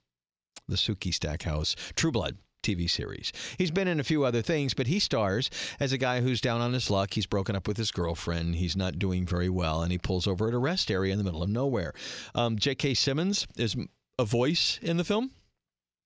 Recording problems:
high frequencies cut off; noticeable; nothing above 8 kHz

